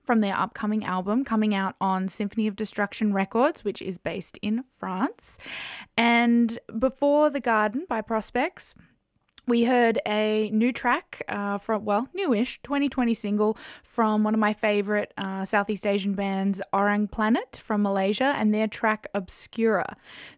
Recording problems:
high frequencies cut off; severe; nothing above 4 kHz

